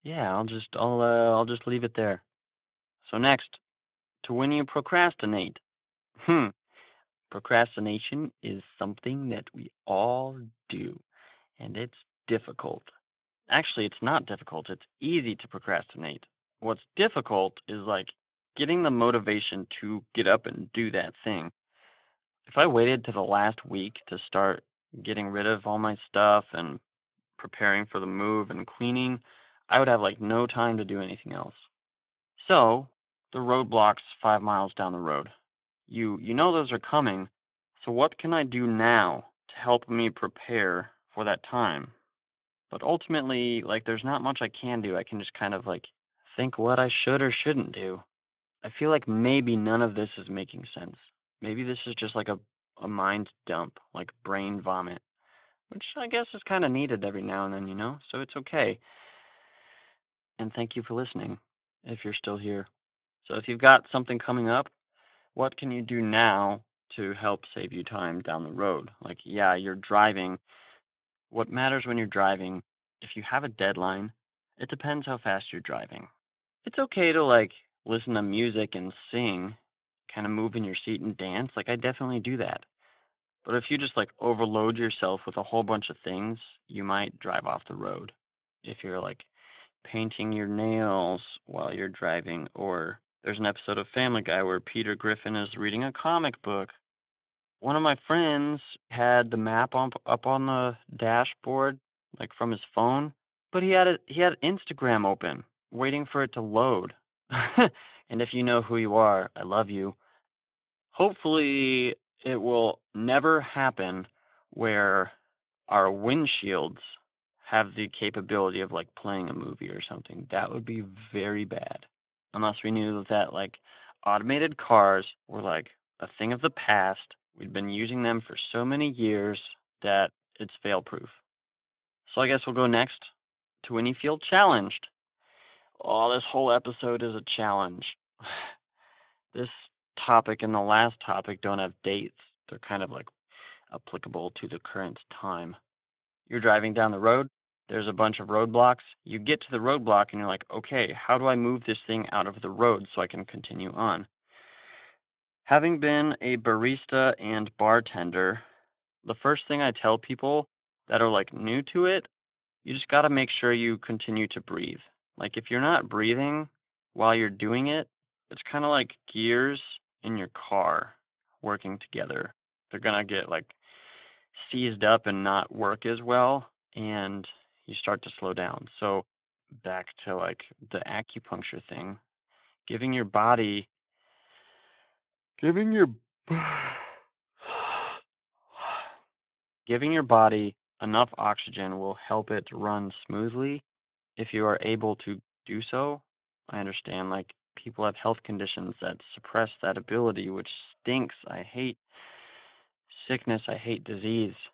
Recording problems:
phone-call audio

